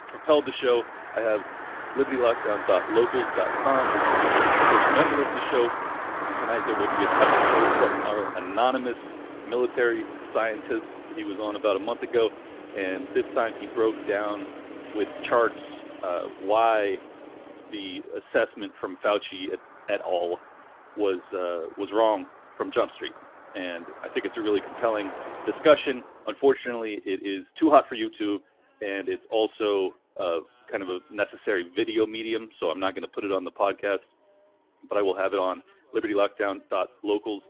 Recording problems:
phone-call audio; nothing above 3.5 kHz
traffic noise; loud; throughout; 1 dB below the speech

